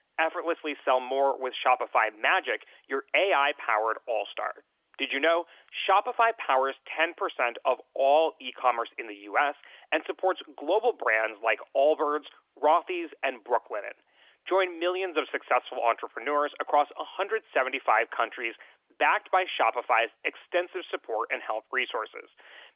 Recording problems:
phone-call audio; nothing above 3.5 kHz
thin; very slightly; fading below 300 Hz

